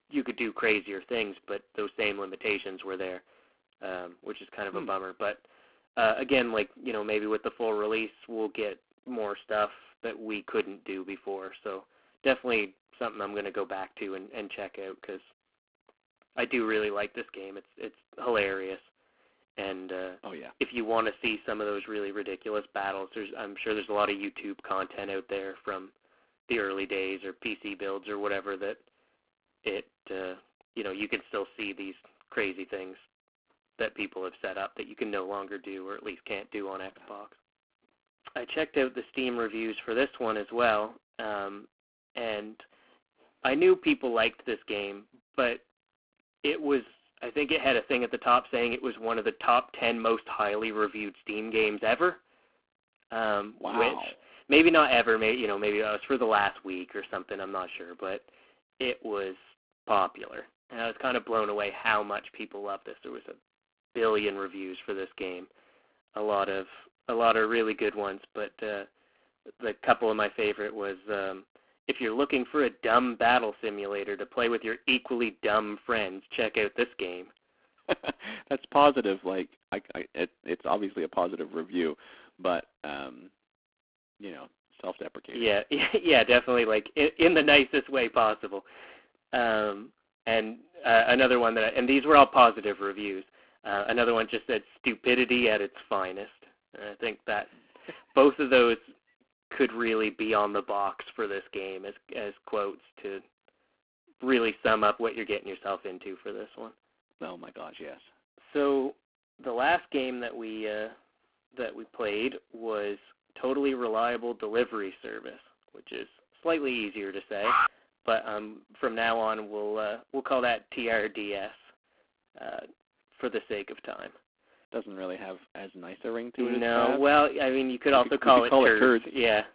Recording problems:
phone-call audio; poor line
alarm; loud; at 1:57; peak 4 dB above the speech

